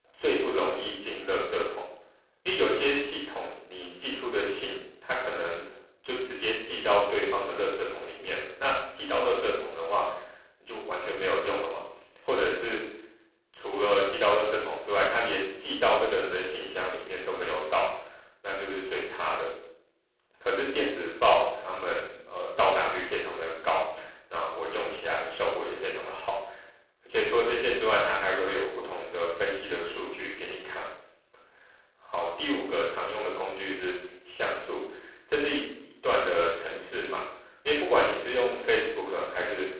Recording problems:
phone-call audio; poor line; nothing above 4 kHz
off-mic speech; far
room echo; noticeable; dies away in 0.7 s

